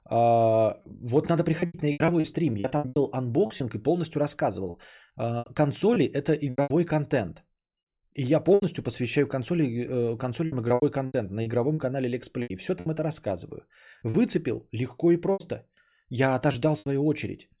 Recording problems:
high frequencies cut off; severe; nothing above 4 kHz
choppy; very; 11% of the speech affected

